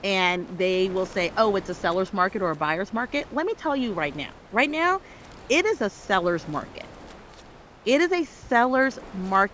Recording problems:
high frequencies cut off; noticeable; nothing above 8 kHz
wind noise on the microphone; occasional gusts; 20 dB below the speech

